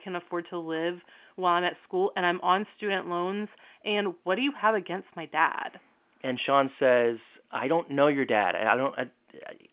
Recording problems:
phone-call audio; nothing above 3.5 kHz

